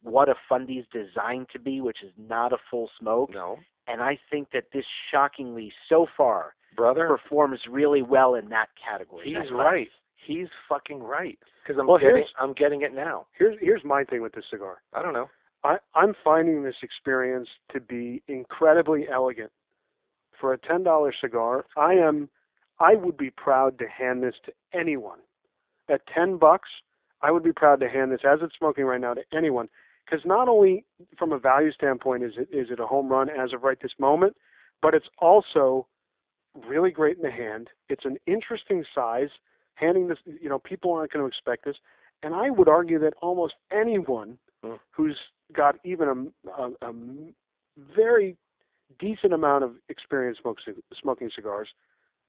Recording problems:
phone-call audio; poor line

